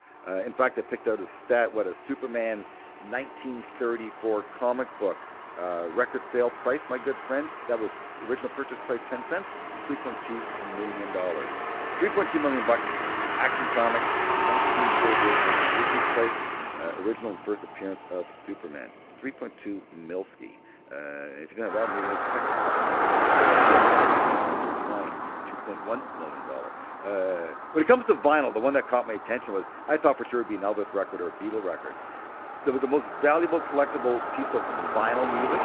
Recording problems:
phone-call audio; nothing above 3.5 kHz
traffic noise; very loud; throughout; 3 dB above the speech

